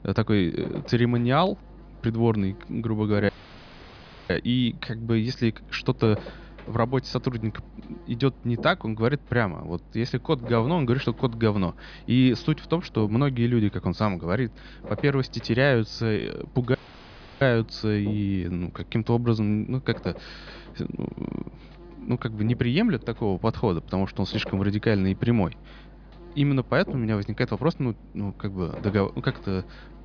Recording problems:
high frequencies cut off; noticeable; nothing above 5.5 kHz
electrical hum; noticeable; throughout; 50 Hz, 20 dB below the speech
audio cutting out; at 3.5 s for 1 s and at 17 s for 0.5 s

